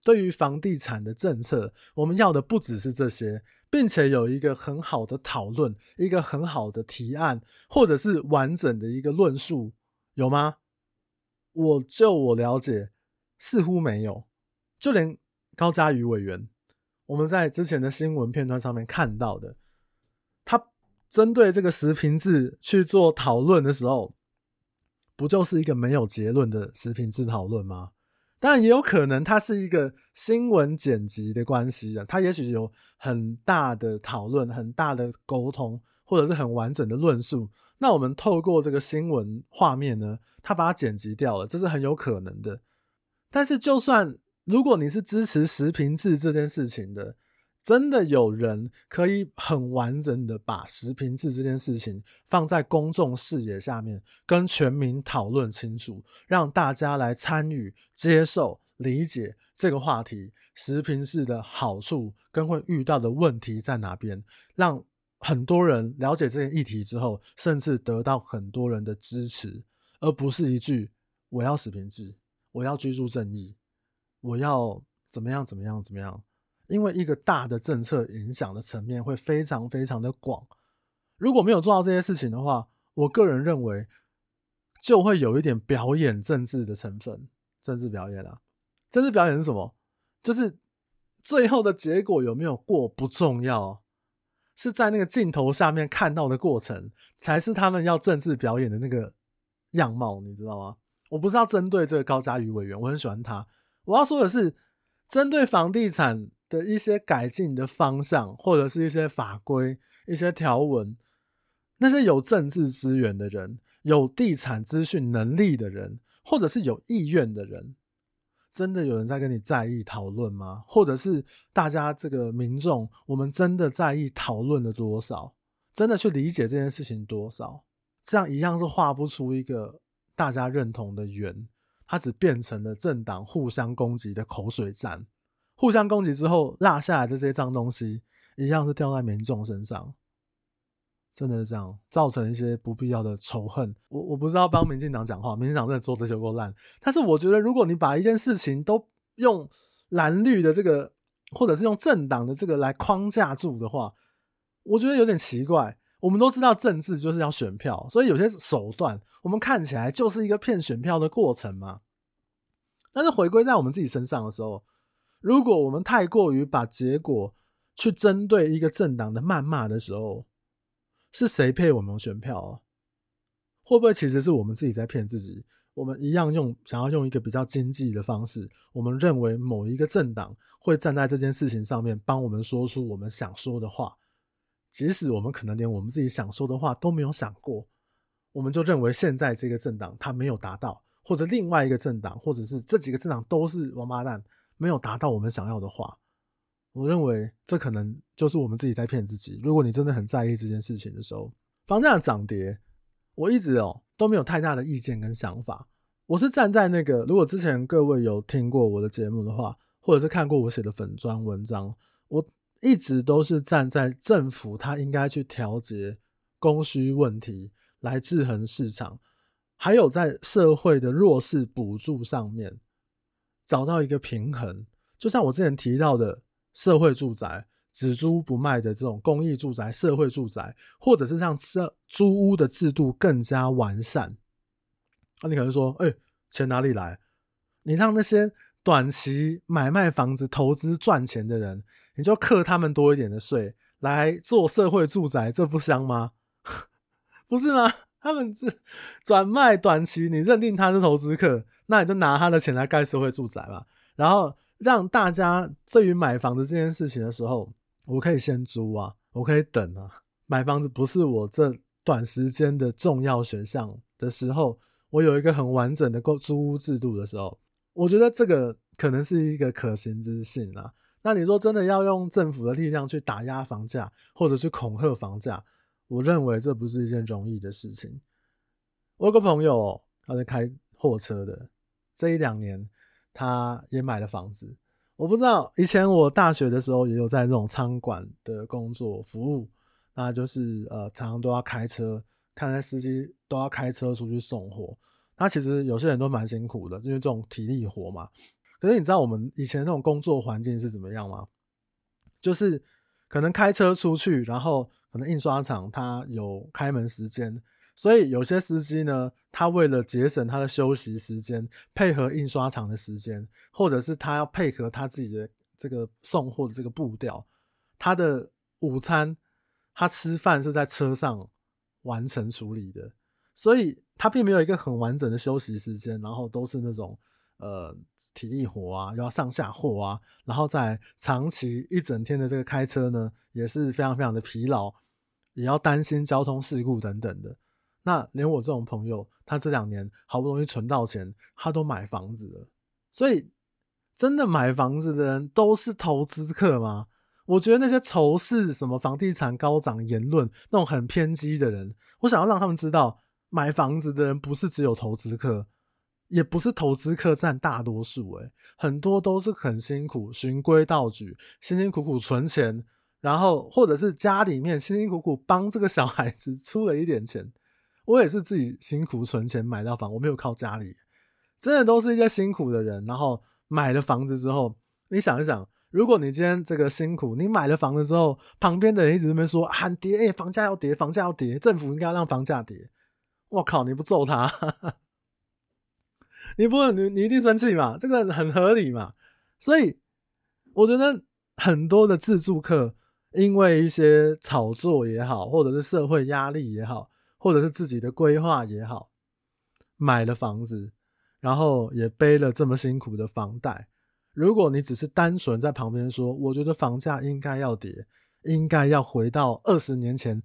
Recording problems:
high frequencies cut off; severe; nothing above 4 kHz

